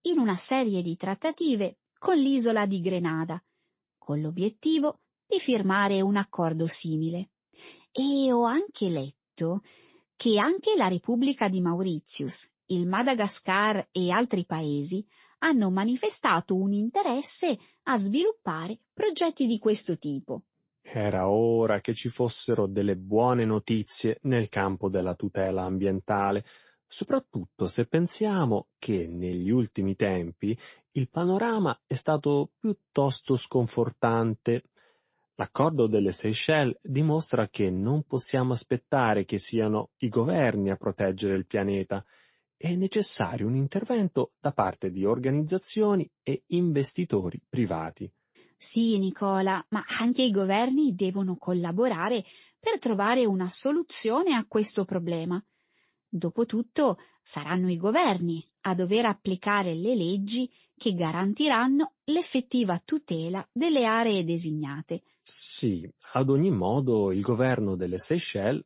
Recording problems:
high frequencies cut off; severe; nothing above 4 kHz
garbled, watery; slightly

